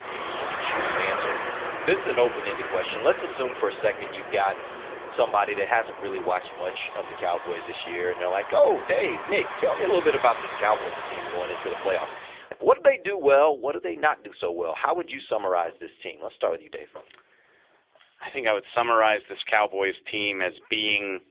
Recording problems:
phone-call audio; poor line; nothing above 3.5 kHz
traffic noise; loud; until 12 s; 8 dB below the speech

